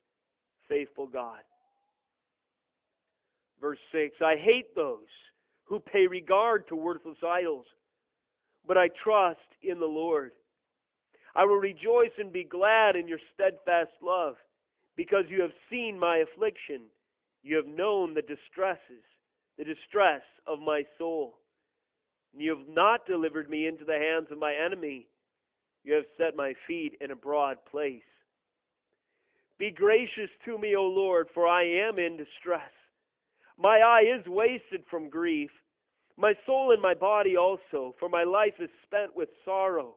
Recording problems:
phone-call audio; nothing above 3 kHz

